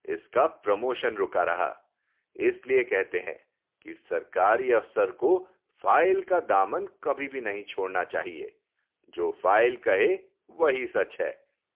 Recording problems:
phone-call audio; poor line

